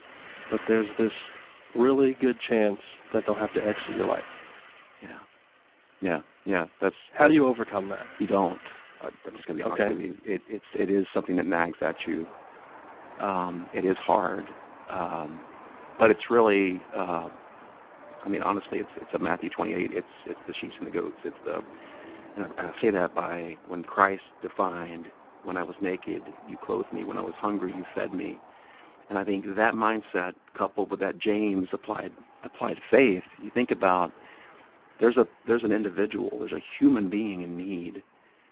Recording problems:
phone-call audio; poor line
traffic noise; faint; throughout; 20 dB below the speech

